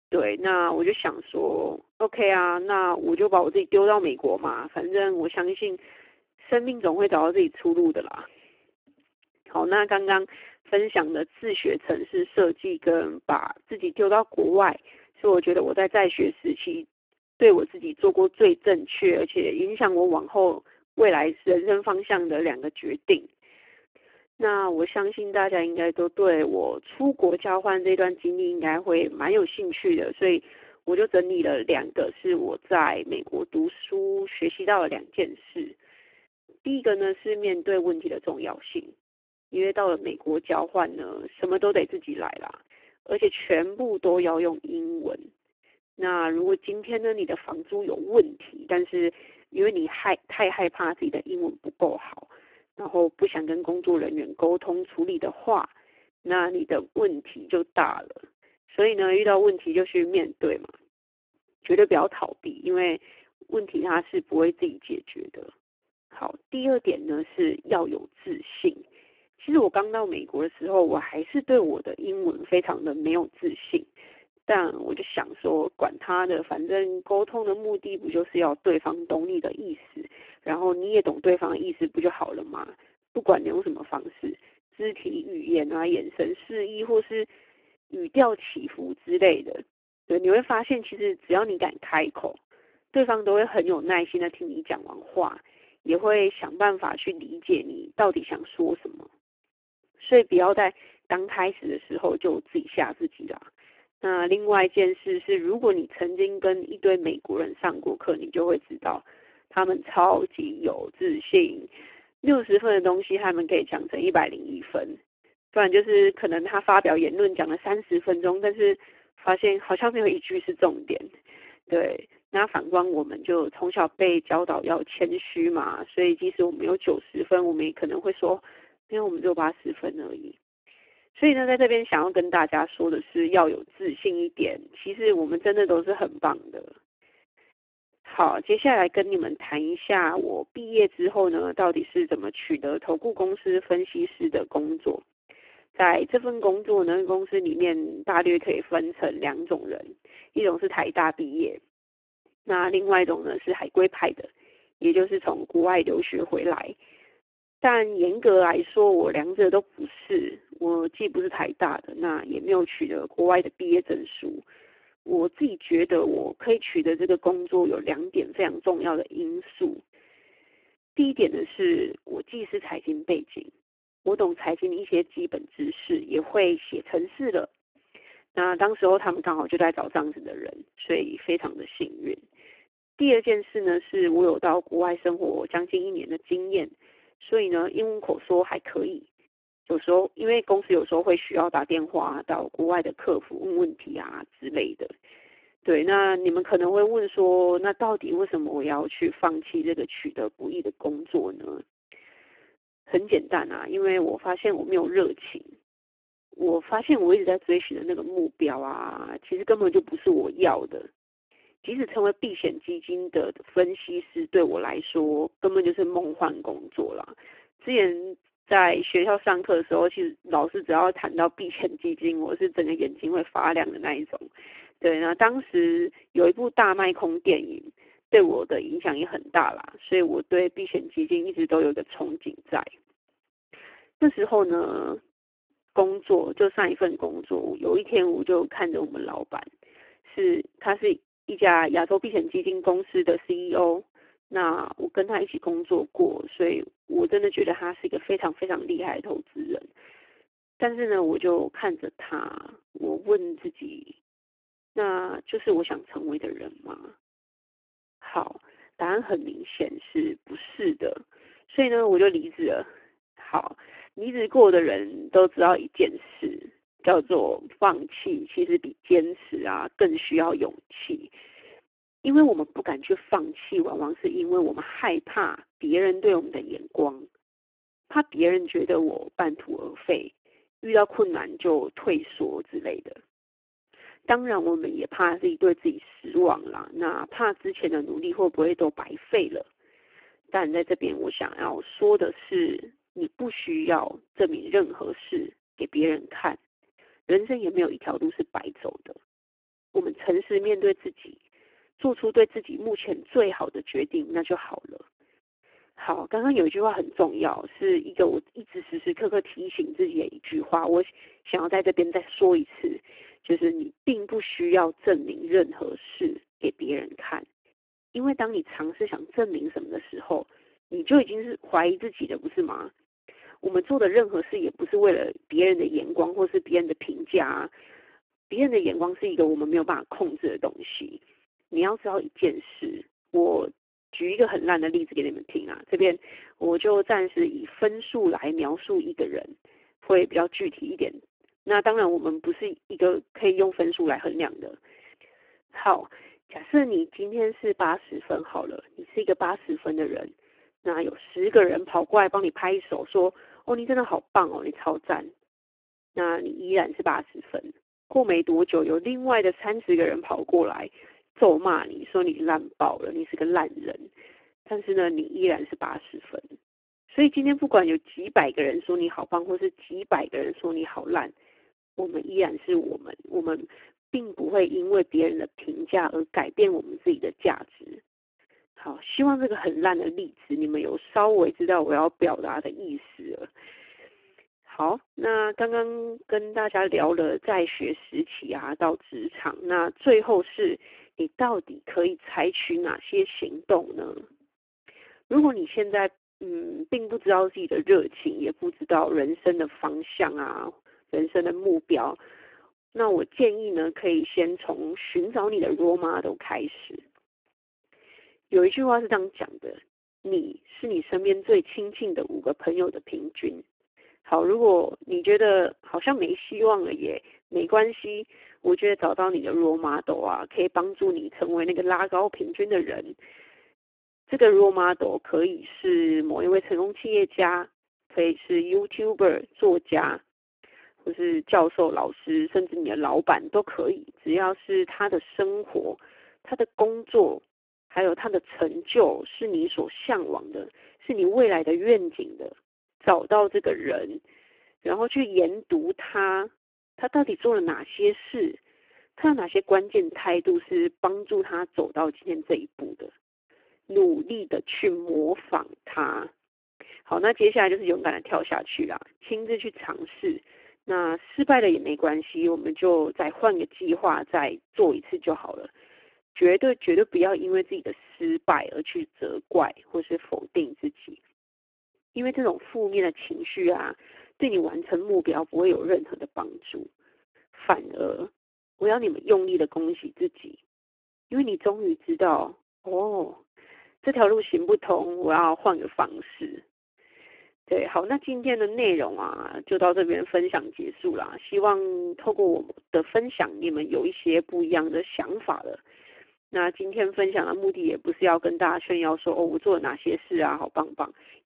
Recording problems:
phone-call audio; poor line

